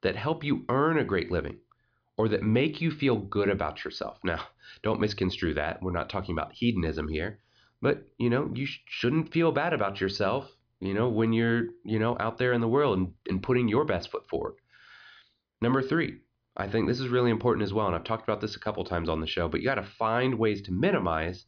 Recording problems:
high frequencies cut off; noticeable; nothing above 5.5 kHz

